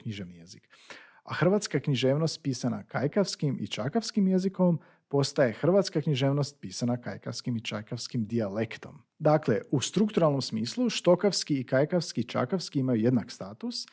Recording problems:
high frequencies cut off; noticeable; nothing above 8 kHz

